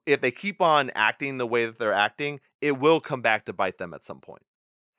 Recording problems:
high frequencies cut off; severe; nothing above 4 kHz

